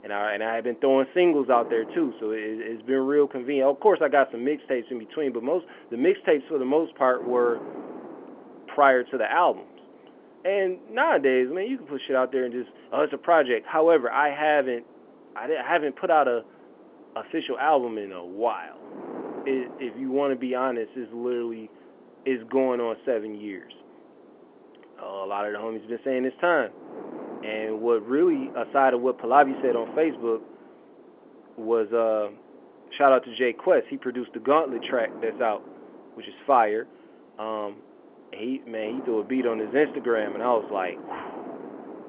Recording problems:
phone-call audio
wind noise on the microphone; occasional gusts; 20 dB below the speech

